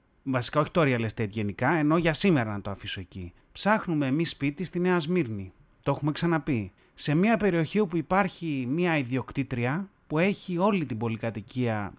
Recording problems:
high frequencies cut off; severe; nothing above 4 kHz

